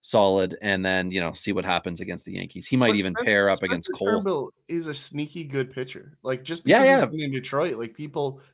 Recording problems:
high frequencies cut off; severe; nothing above 4 kHz

